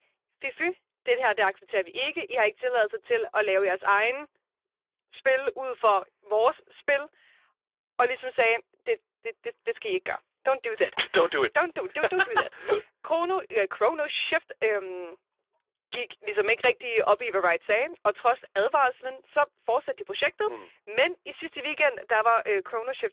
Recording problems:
phone-call audio; nothing above 3.5 kHz

